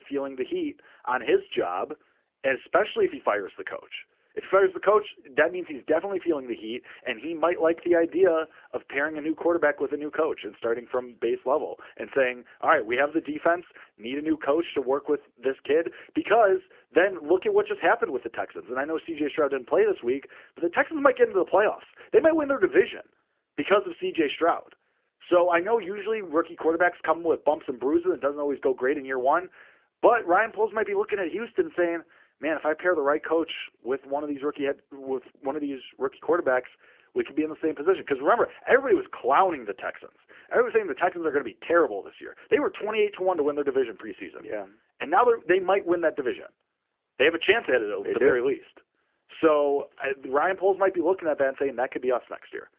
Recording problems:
phone-call audio; nothing above 3 kHz

